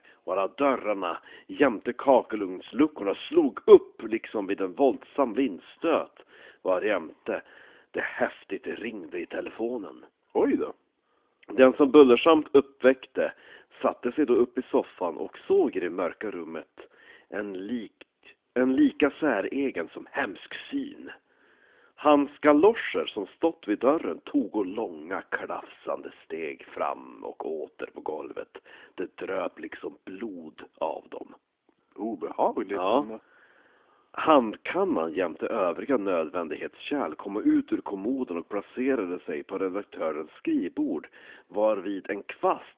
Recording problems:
phone-call audio; nothing above 3.5 kHz

